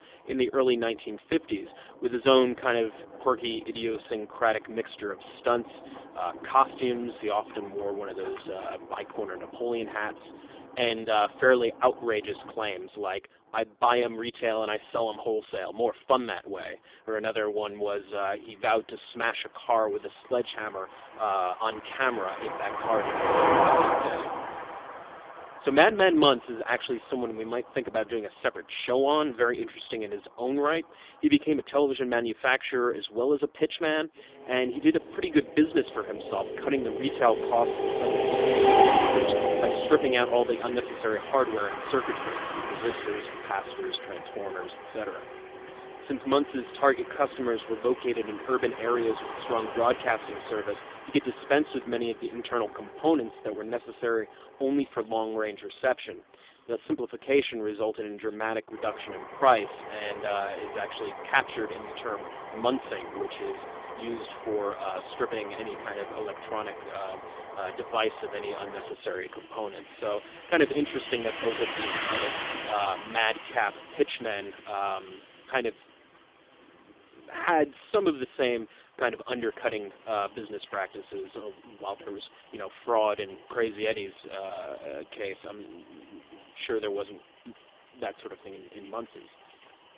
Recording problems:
phone-call audio; poor line; nothing above 3.5 kHz
traffic noise; loud; throughout; 3 dB below the speech

